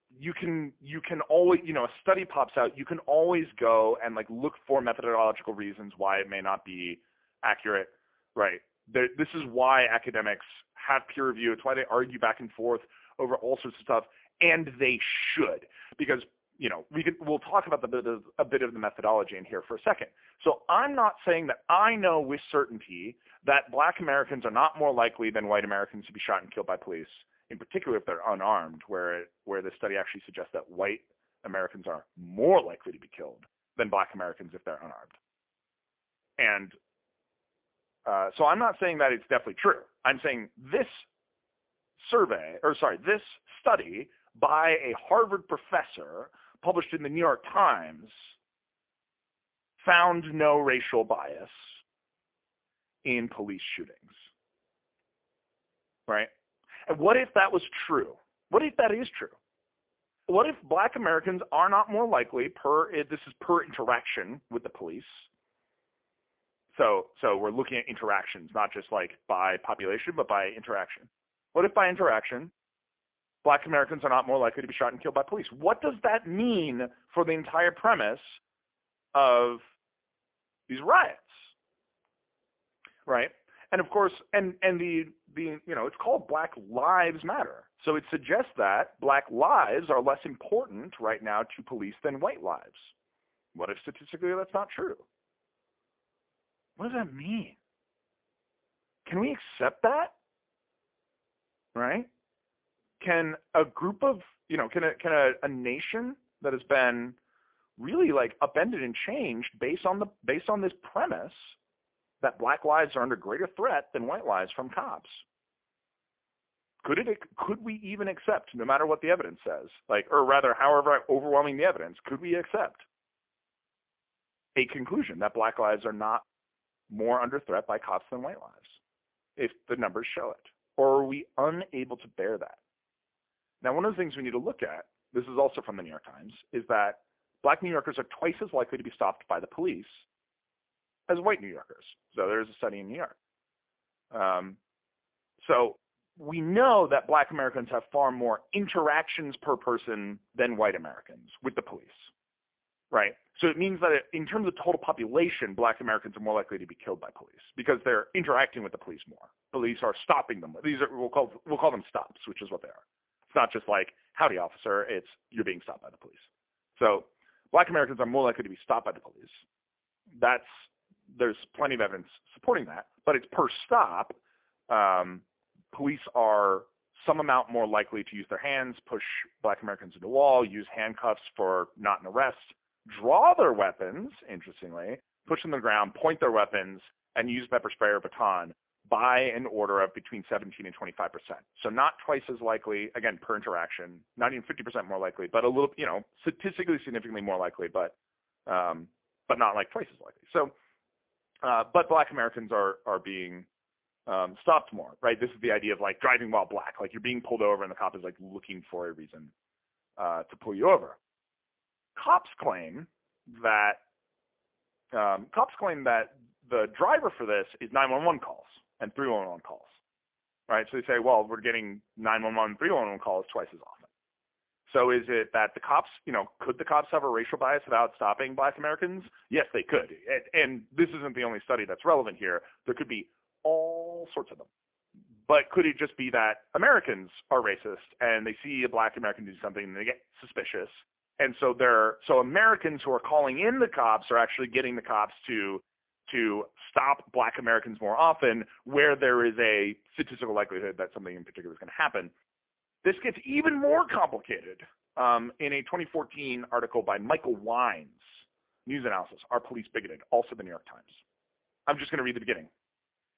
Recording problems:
phone-call audio; poor line

